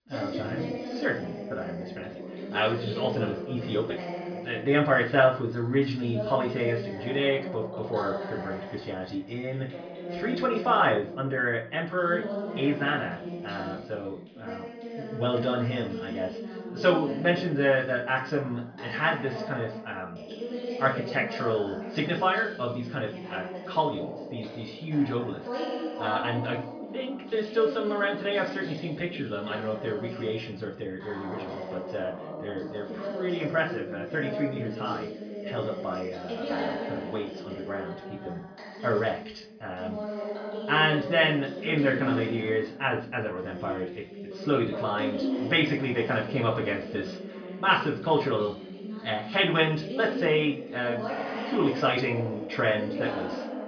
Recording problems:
off-mic speech; far
high frequencies cut off; noticeable; nothing above 5.5 kHz
room echo; slight; dies away in 0.3 s
voice in the background; loud; throughout; 8 dB below the speech

